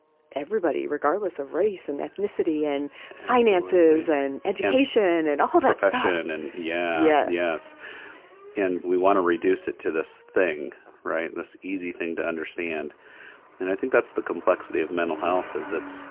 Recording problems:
phone-call audio; poor line; nothing above 3 kHz
traffic noise; faint; throughout; 20 dB below the speech

